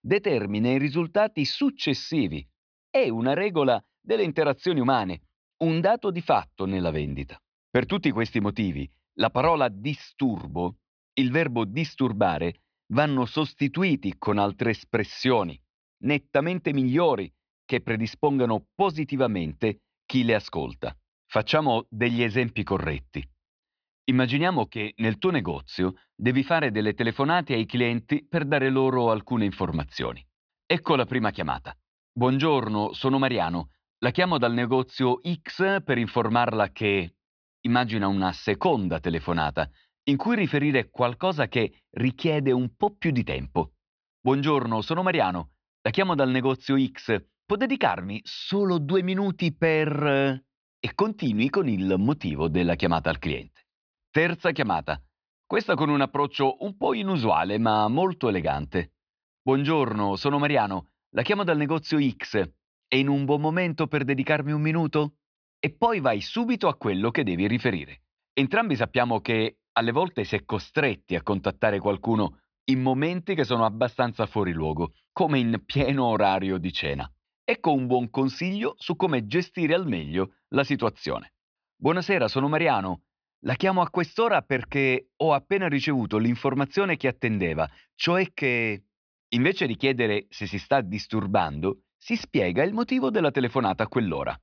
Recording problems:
high frequencies cut off; noticeable; nothing above 5.5 kHz

